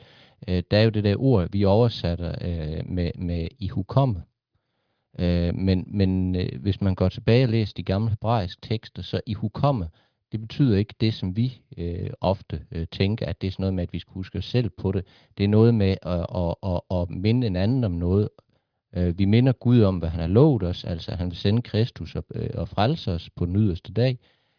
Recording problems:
high frequencies cut off; noticeable; nothing above 5 kHz
garbled, watery; slightly

